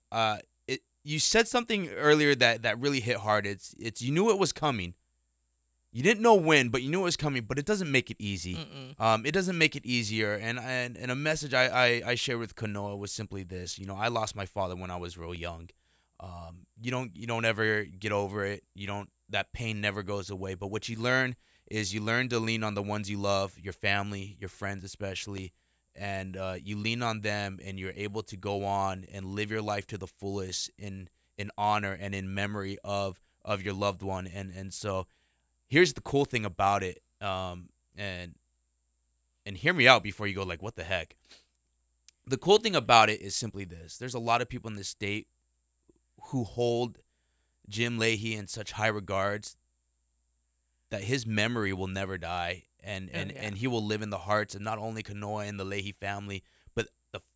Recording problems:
high frequencies cut off; noticeable; nothing above 8 kHz

